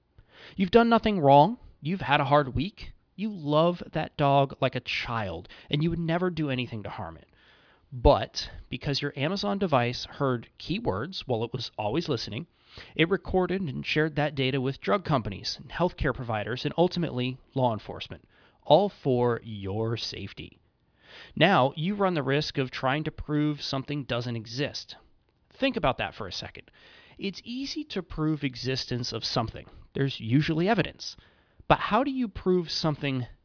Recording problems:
high frequencies cut off; noticeable; nothing above 5.5 kHz

